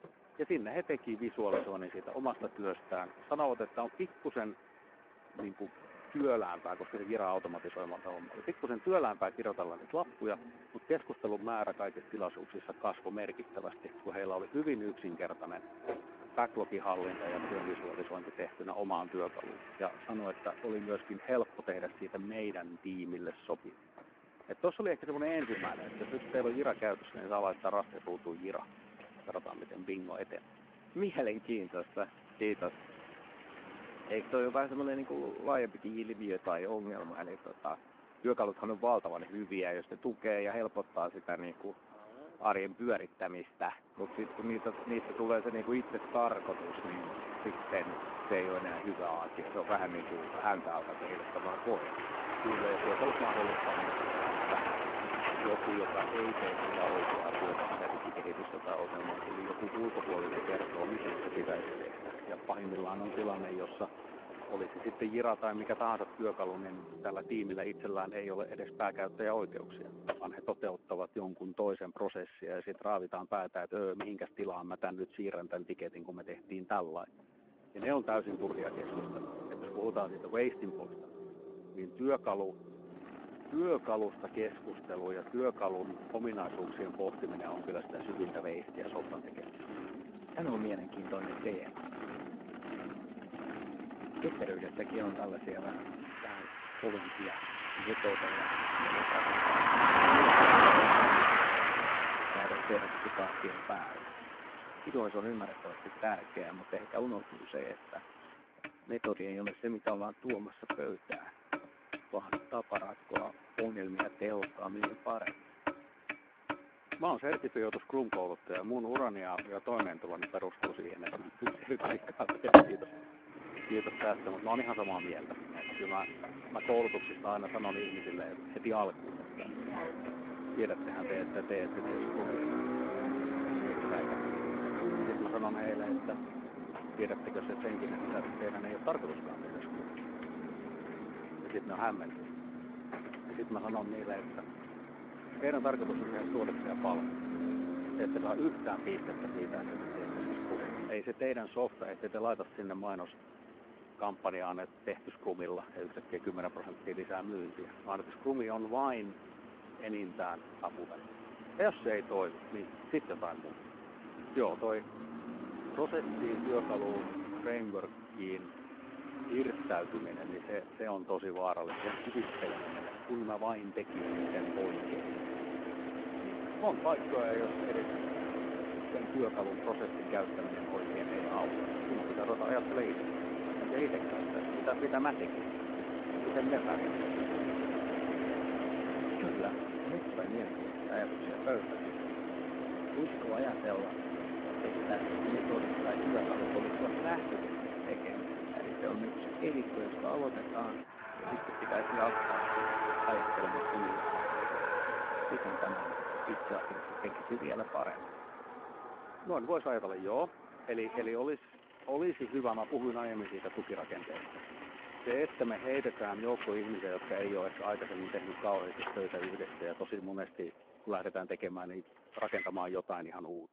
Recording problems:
phone-call audio
traffic noise; very loud; throughout; 2 dB above the speech

